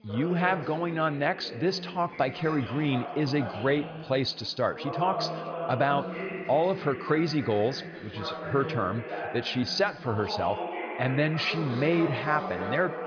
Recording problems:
high frequencies cut off; noticeable; nothing above 5.5 kHz
background chatter; loud; throughout; 4 voices, 8 dB below the speech

